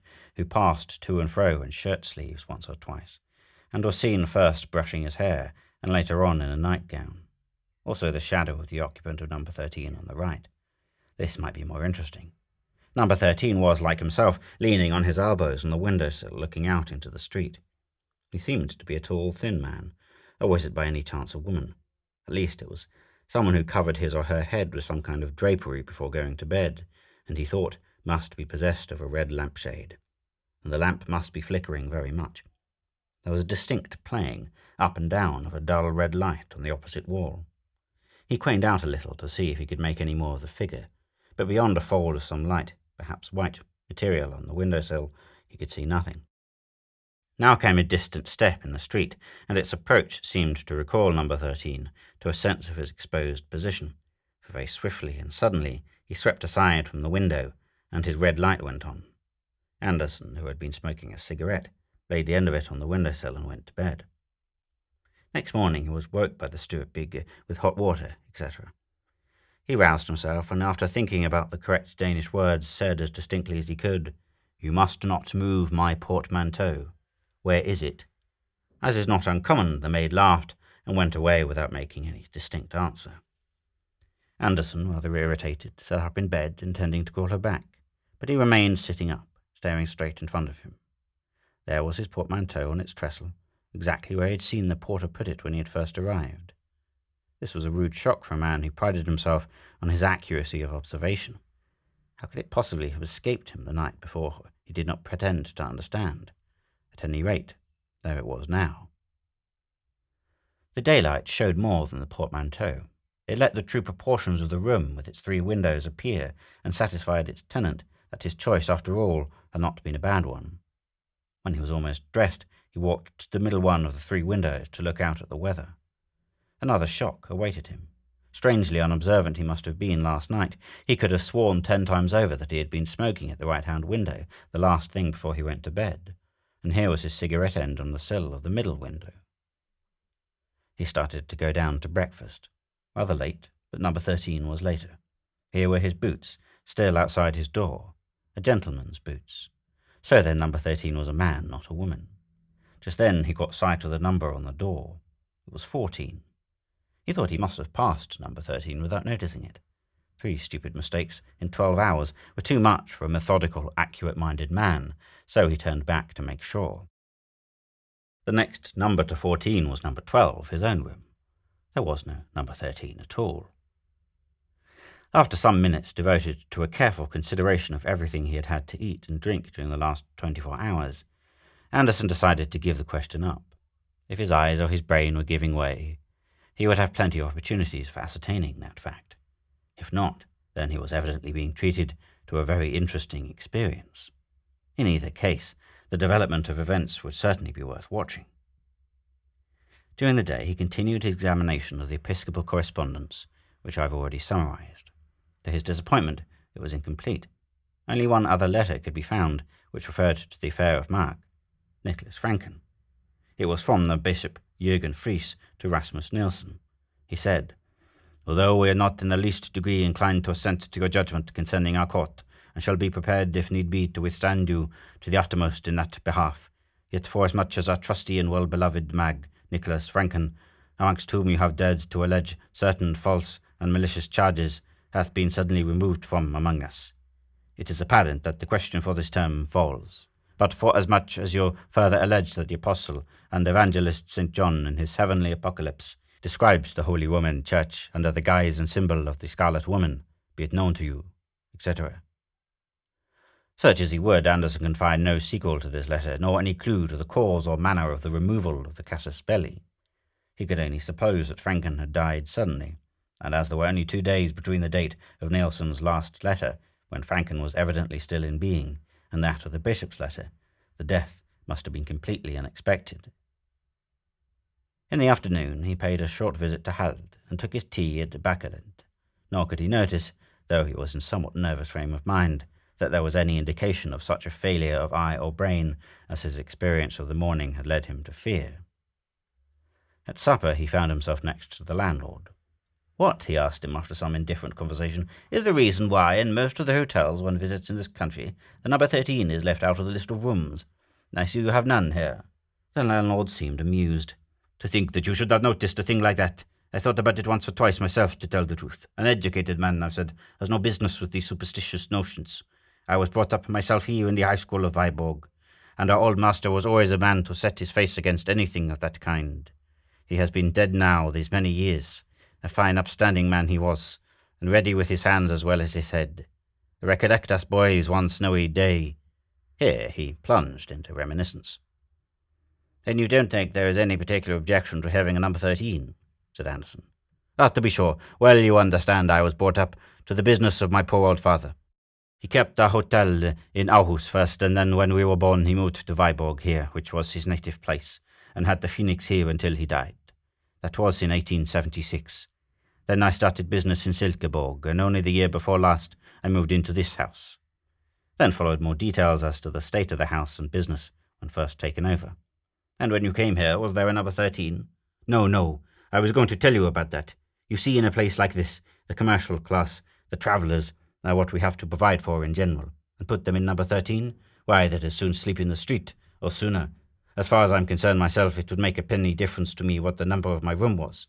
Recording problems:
high frequencies cut off; severe; nothing above 4 kHz

